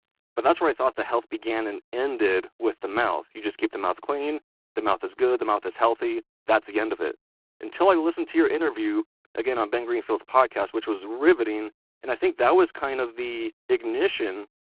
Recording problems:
phone-call audio; poor line; nothing above 3.5 kHz

